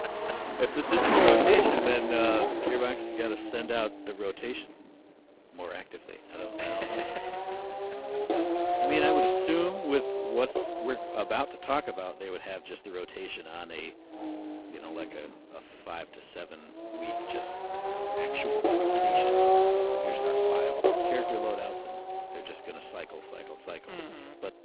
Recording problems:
phone-call audio; poor line; nothing above 4 kHz
traffic noise; very loud; throughout; 5 dB above the speech

